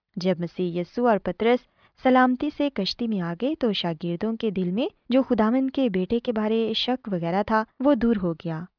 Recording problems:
high frequencies cut off; noticeable; nothing above 5.5 kHz

